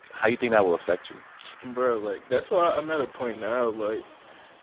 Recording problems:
phone-call audio; poor line
traffic noise; faint; throughout; 20 dB below the speech

